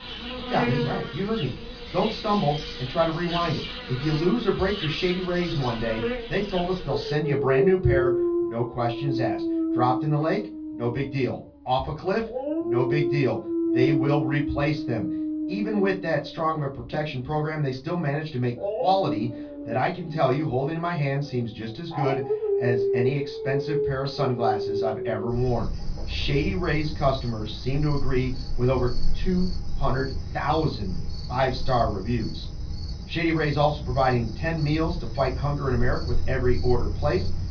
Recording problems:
off-mic speech; far
high frequencies cut off; noticeable; nothing above 5.5 kHz
room echo; very slight; dies away in 0.2 s
animal sounds; loud; throughout; 4 dB below the speech

